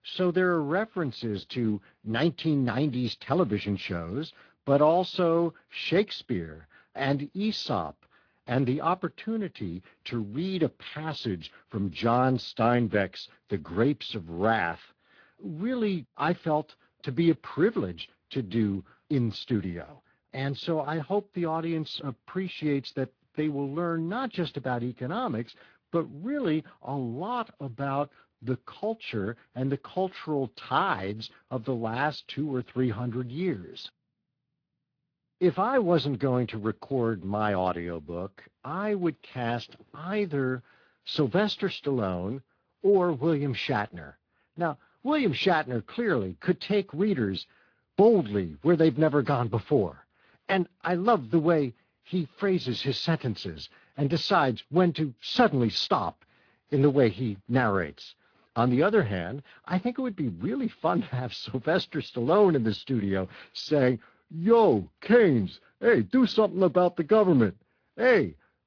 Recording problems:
high frequencies cut off; noticeable; nothing above 5.5 kHz
garbled, watery; slightly

